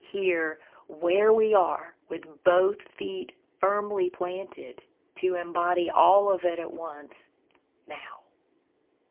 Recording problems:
phone-call audio; poor line; nothing above 3 kHz

